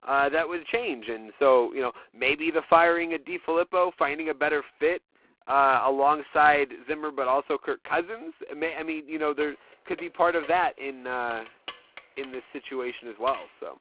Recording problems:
phone-call audio; poor line; nothing above 4 kHz
jangling keys; faint; from 9.5 s on; peak 15 dB below the speech

